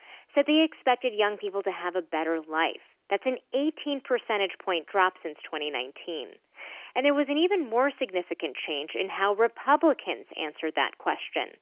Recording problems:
phone-call audio; nothing above 3 kHz

